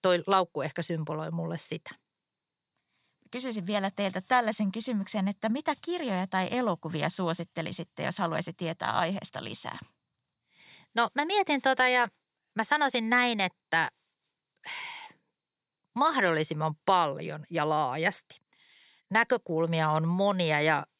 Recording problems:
high frequencies cut off; severe; nothing above 4 kHz

